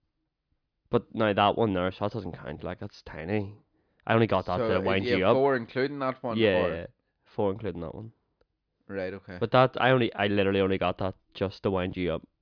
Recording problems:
high frequencies cut off; noticeable; nothing above 5.5 kHz

